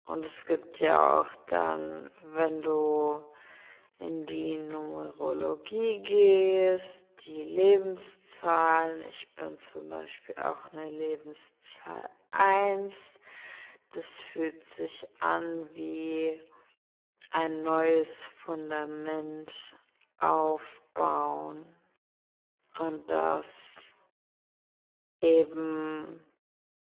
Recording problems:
phone-call audio; poor line
wrong speed, natural pitch; too slow; 0.5 times normal speed

